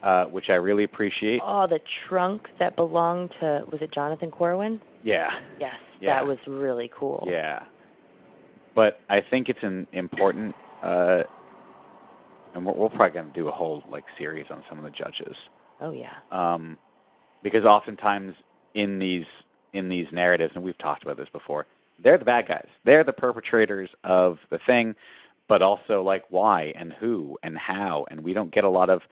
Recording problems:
phone-call audio
wind in the background; faint; throughout; 25 dB below the speech

